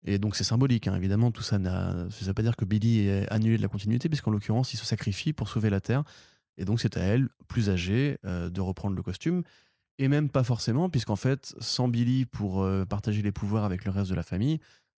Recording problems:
high frequencies cut off; noticeable; nothing above 8 kHz

